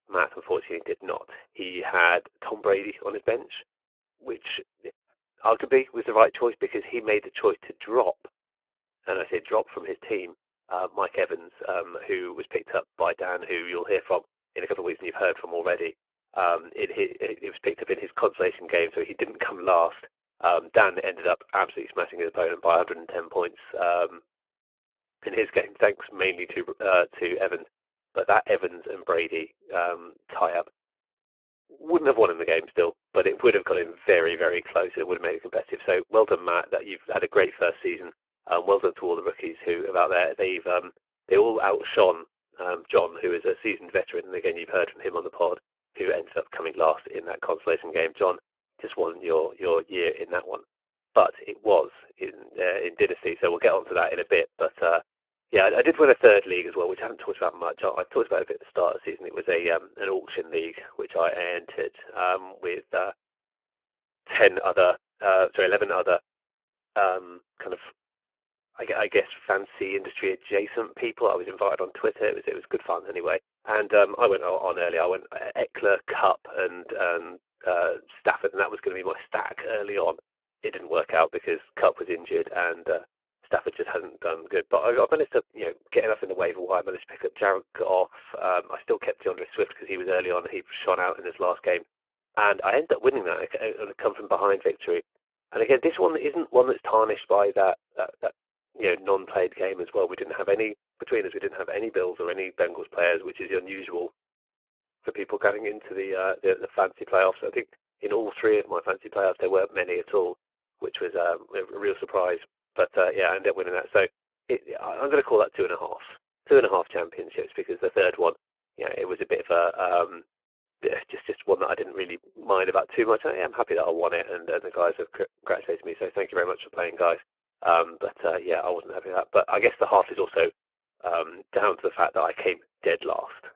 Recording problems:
phone-call audio

